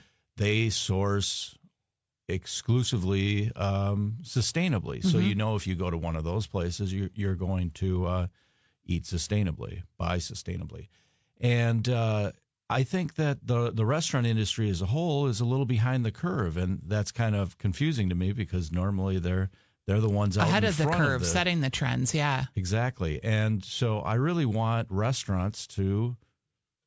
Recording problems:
high frequencies cut off; noticeable; nothing above 8 kHz

